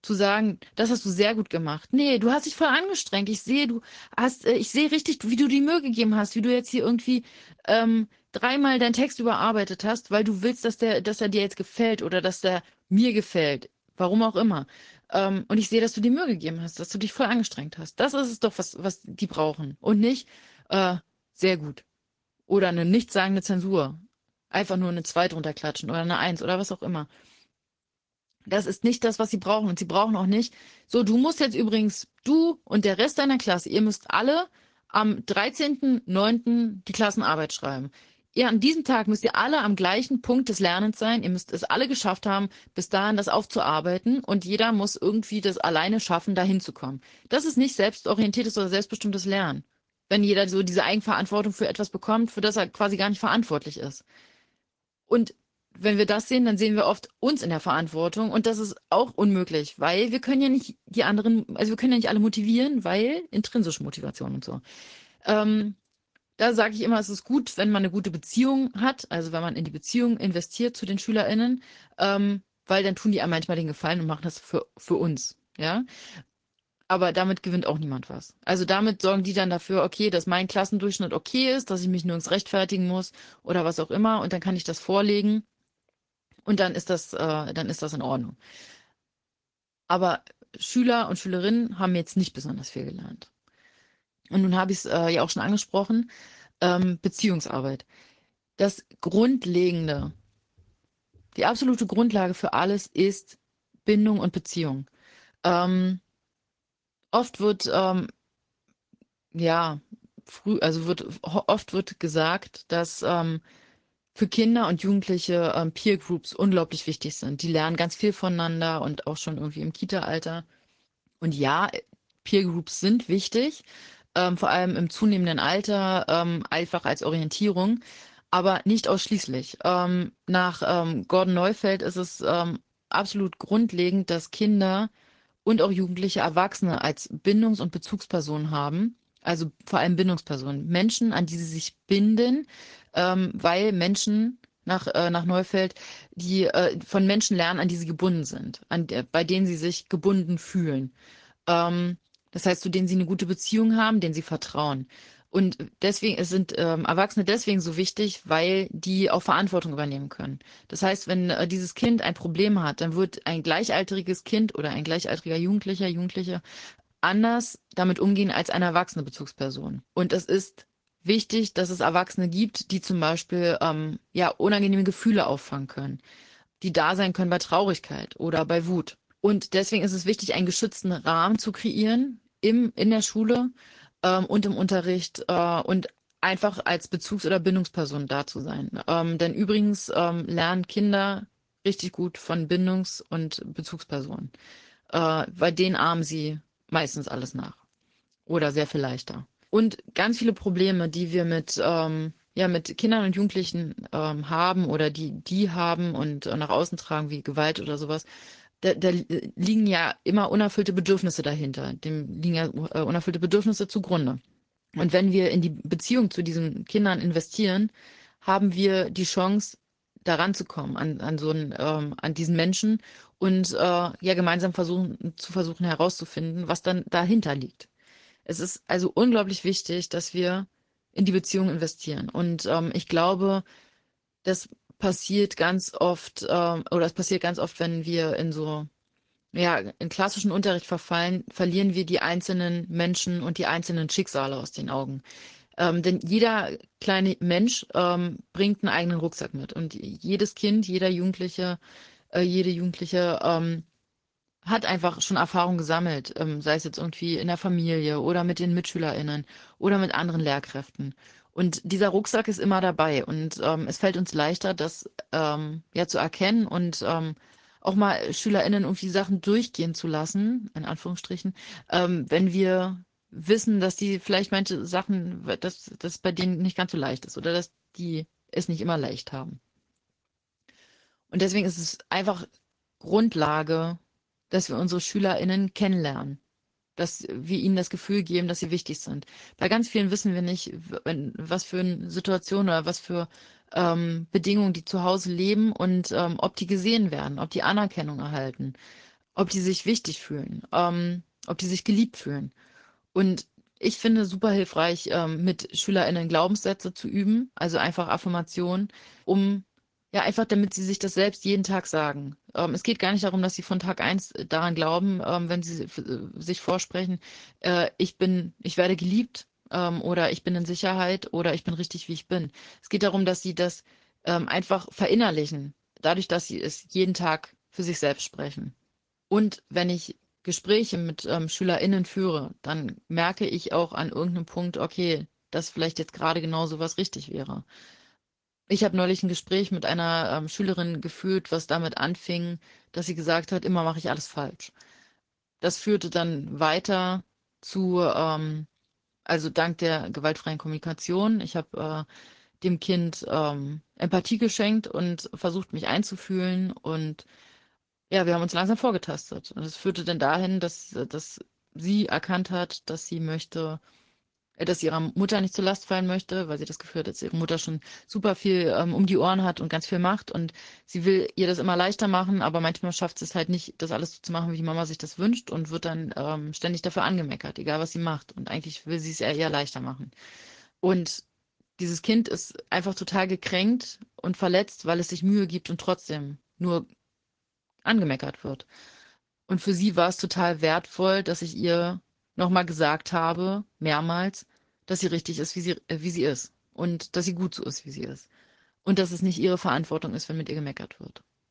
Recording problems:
high frequencies cut off; noticeable; nothing above 7.5 kHz
garbled, watery; slightly

